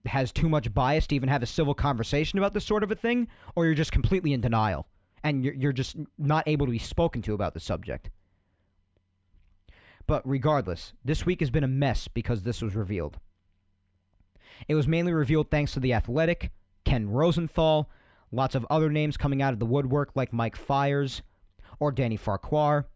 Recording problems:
high frequencies cut off; noticeable; nothing above 8 kHz
muffled; very slightly; fading above 3 kHz

